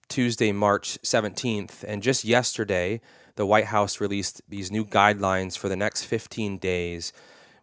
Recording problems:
high frequencies cut off; noticeable; nothing above 8 kHz

